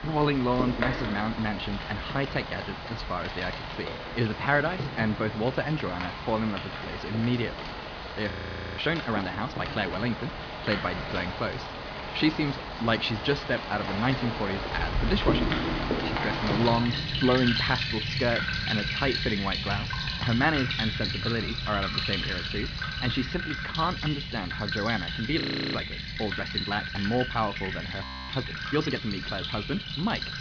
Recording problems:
high frequencies cut off; noticeable; nothing above 5.5 kHz
rain or running water; loud; throughout; 2 dB below the speech
audio freezing; at 8.5 s, at 25 s and at 28 s

